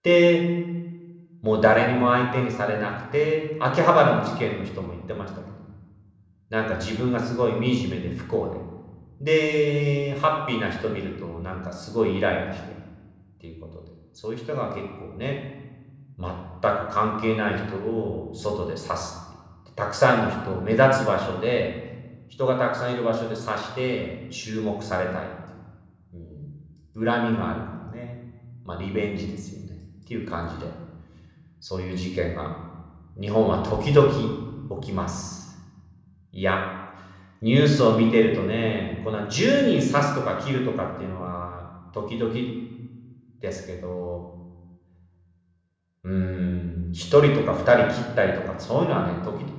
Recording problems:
room echo; noticeable; dies away in 1.2 s
high frequencies cut off; noticeable; nothing above 8 kHz
off-mic speech; somewhat distant

